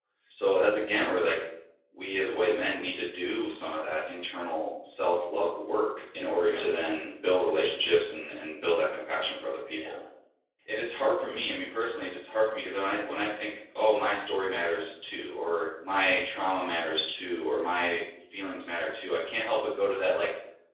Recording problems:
off-mic speech; far
room echo; noticeable; dies away in 0.6 s
thin; somewhat; fading below 300 Hz
phone-call audio

